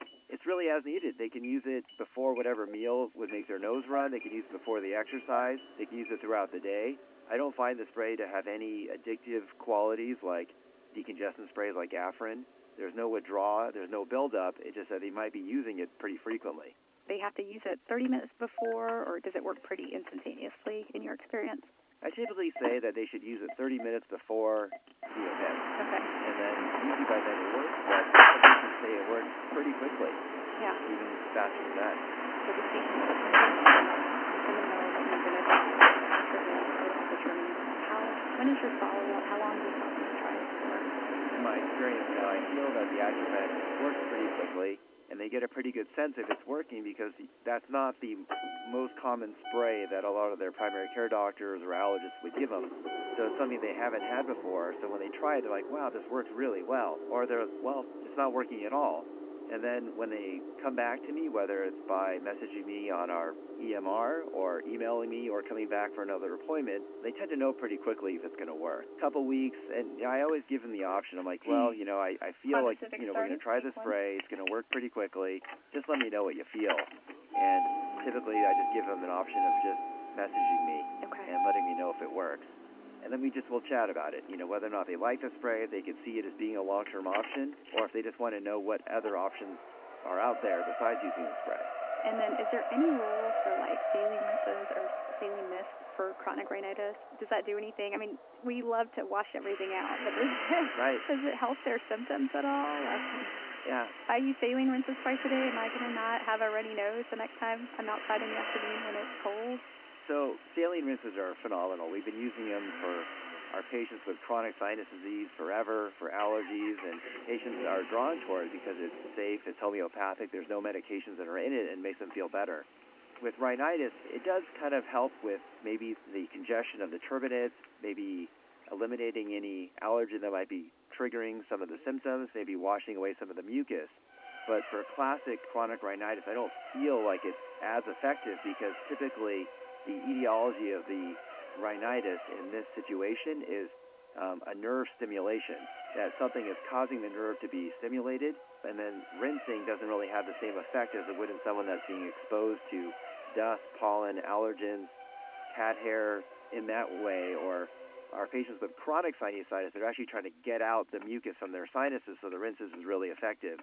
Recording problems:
phone-call audio
traffic noise; very loud; throughout; 3 dB above the speech

